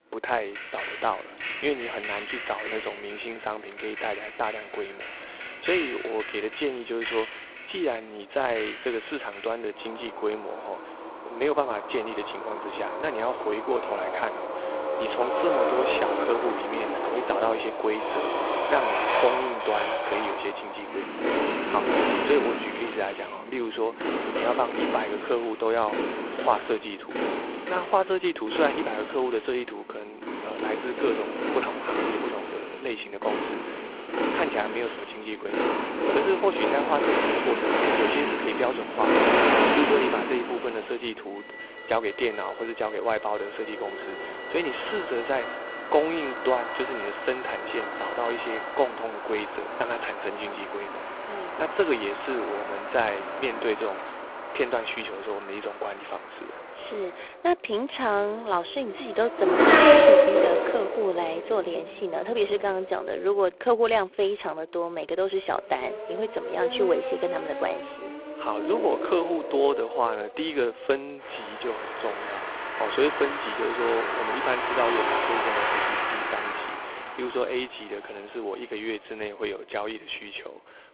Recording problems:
phone-call audio; poor line
traffic noise; very loud; throughout; 1 dB above the speech

